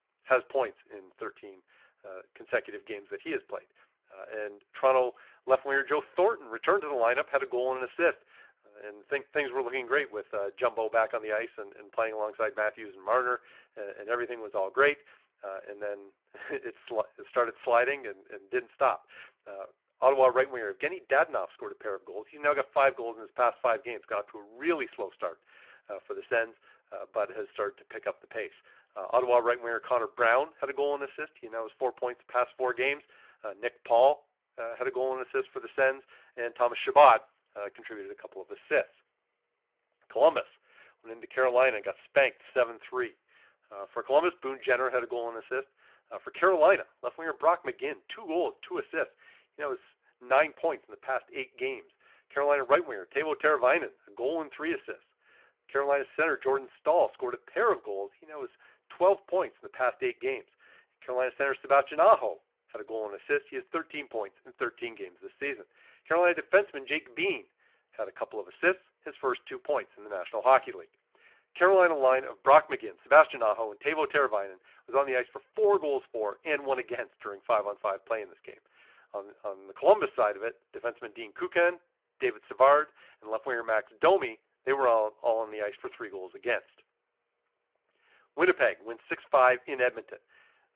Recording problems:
phone-call audio

